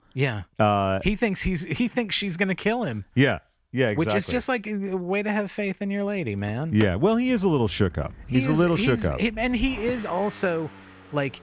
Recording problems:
high frequencies cut off; severe; nothing above 4 kHz
traffic noise; noticeable; from 7 s on; 15 dB below the speech

